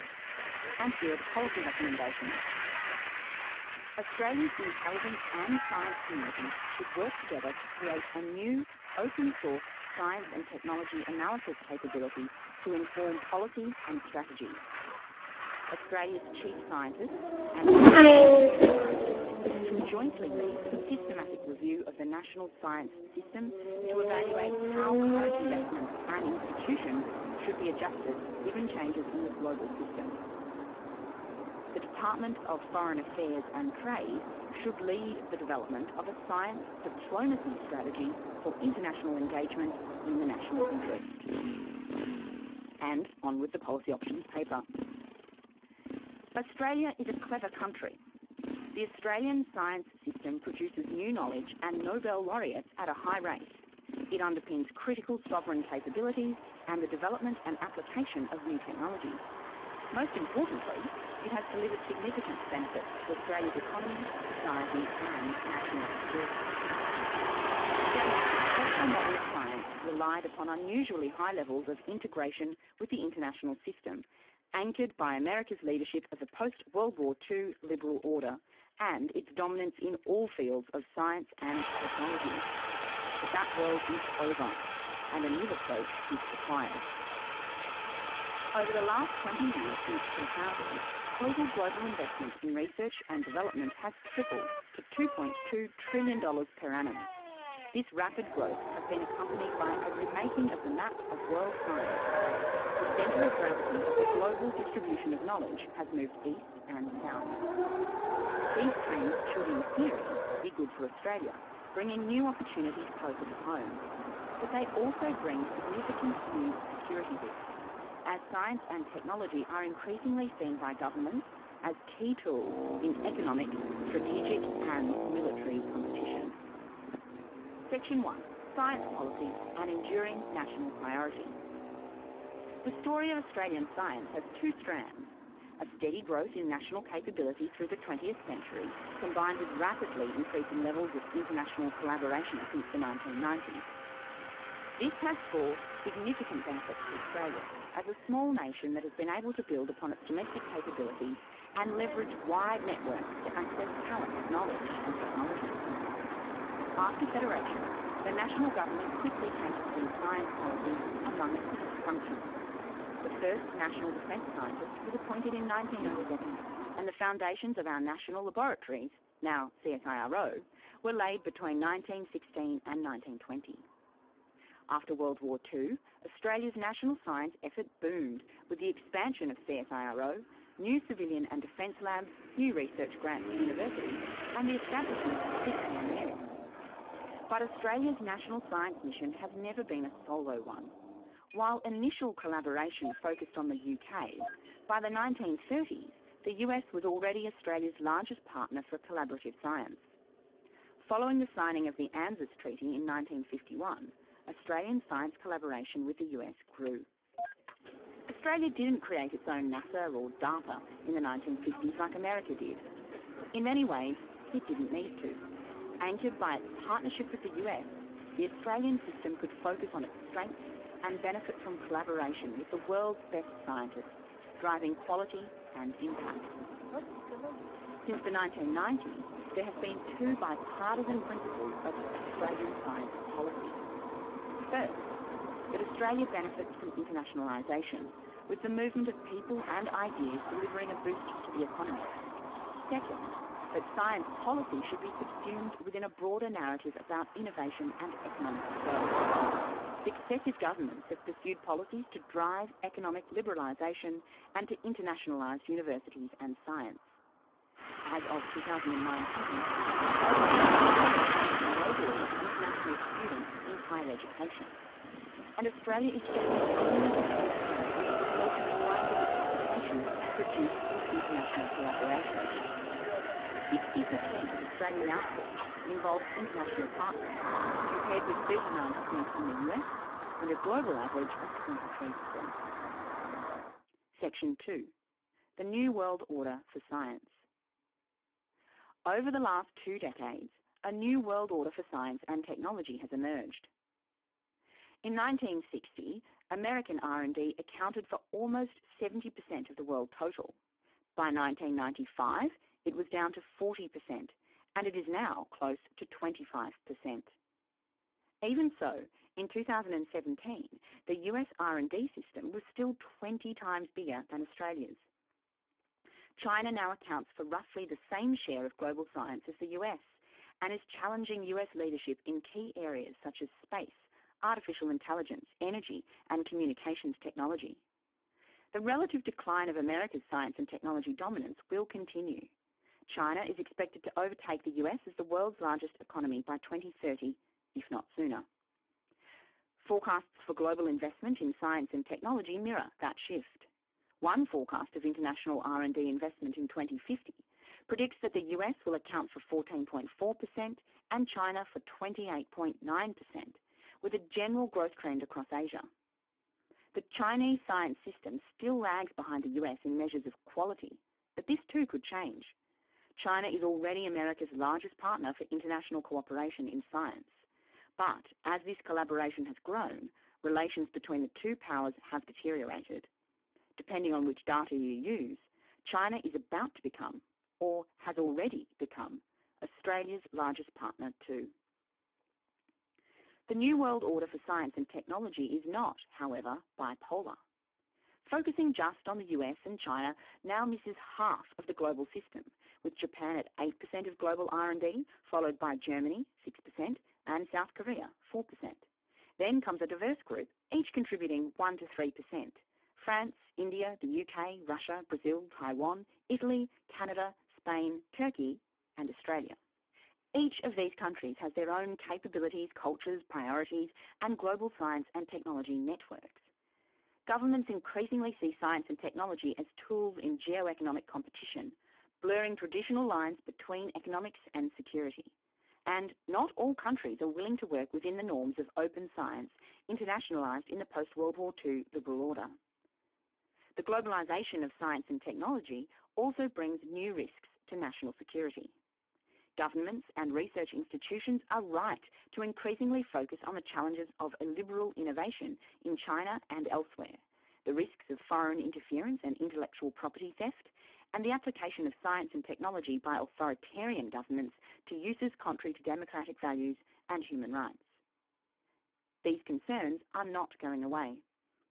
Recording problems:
phone-call audio; poor line
traffic noise; very loud; until 4:43; 3 dB above the speech

